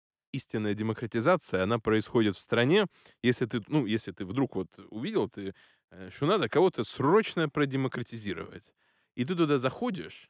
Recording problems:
high frequencies cut off; severe; nothing above 4 kHz

